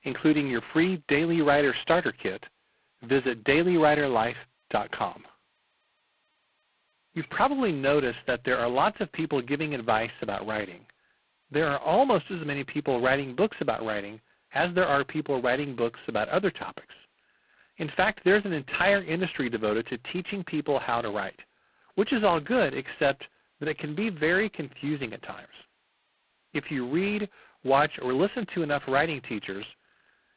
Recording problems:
phone-call audio; poor line; nothing above 4 kHz

